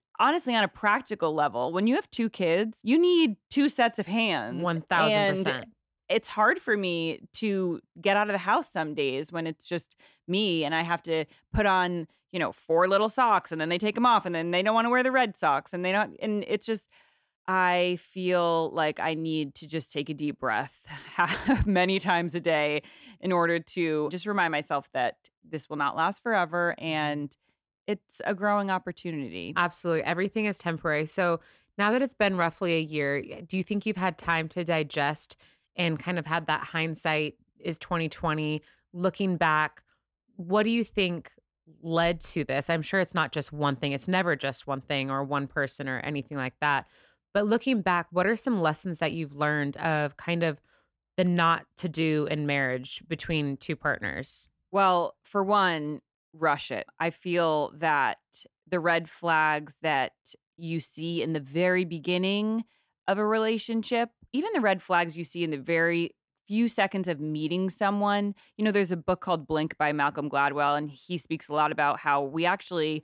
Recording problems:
high frequencies cut off; severe; nothing above 4 kHz

